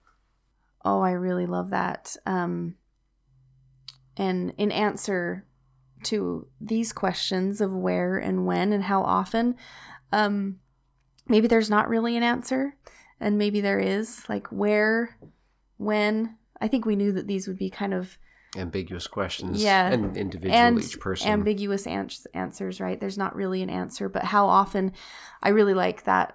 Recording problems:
high frequencies cut off; noticeable; nothing above 8 kHz

